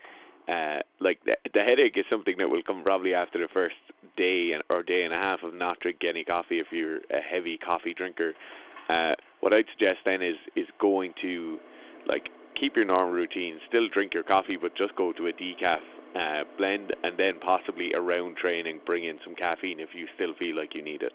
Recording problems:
phone-call audio; nothing above 3.5 kHz
traffic noise; faint; throughout; 25 dB below the speech

